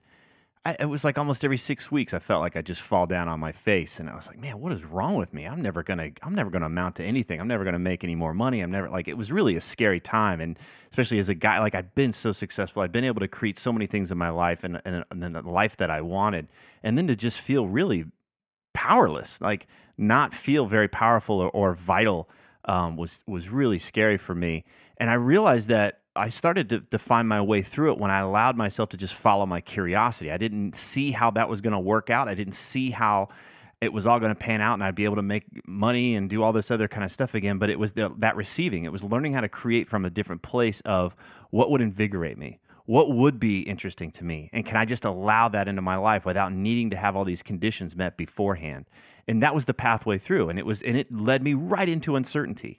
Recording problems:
high frequencies cut off; severe; nothing above 4 kHz
muffled; very slightly; fading above 2.5 kHz

